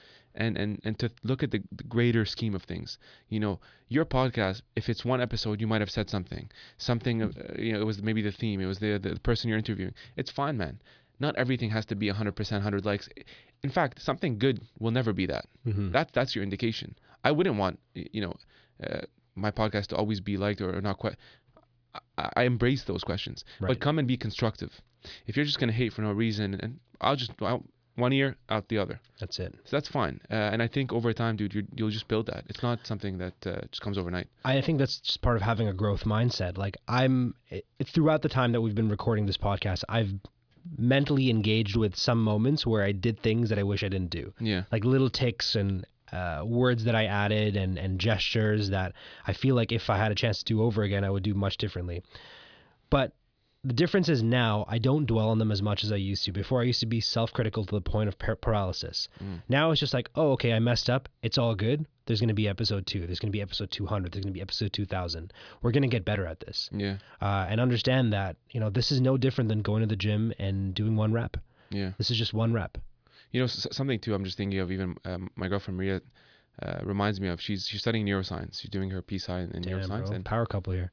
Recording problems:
high frequencies cut off; noticeable; nothing above 5.5 kHz

